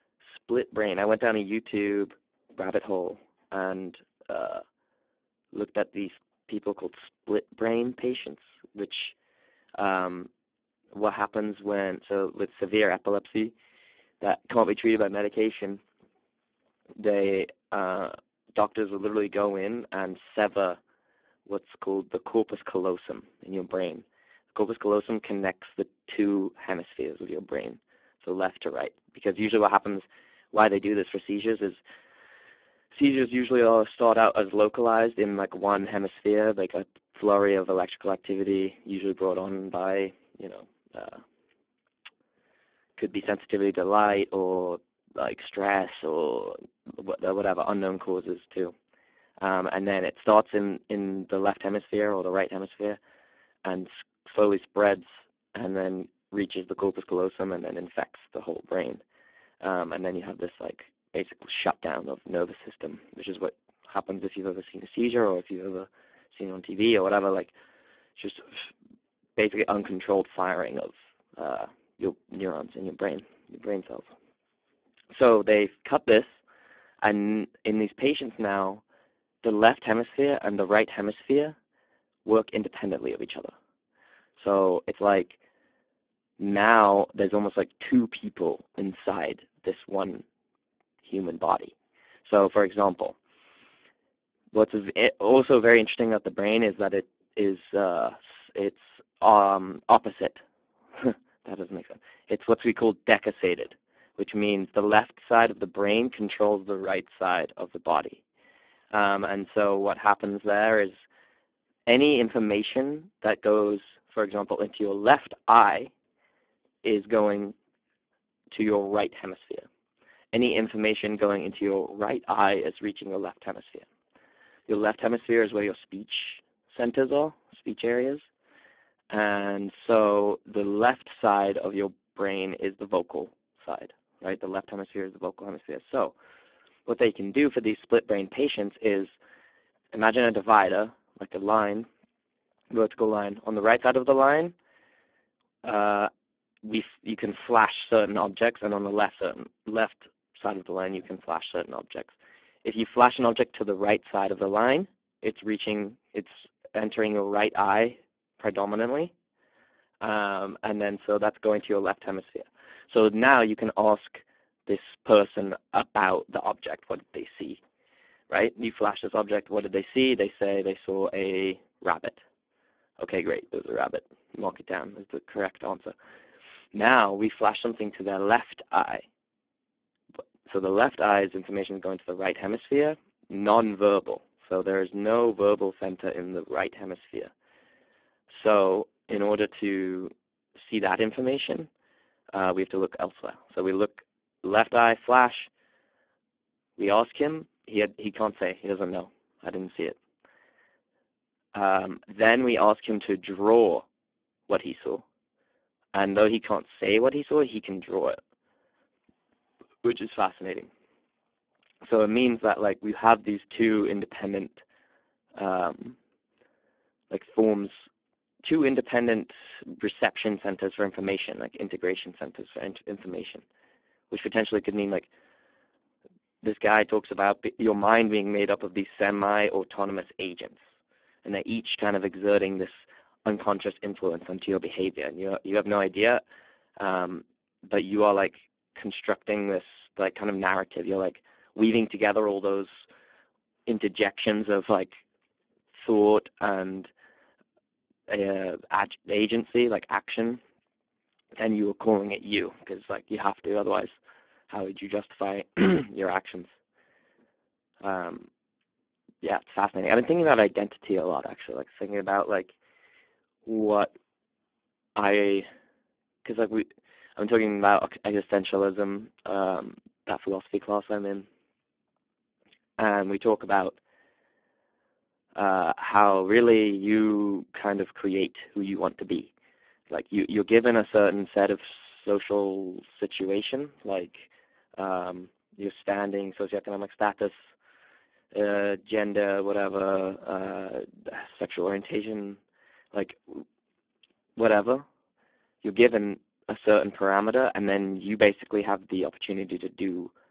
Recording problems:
phone-call audio; poor line

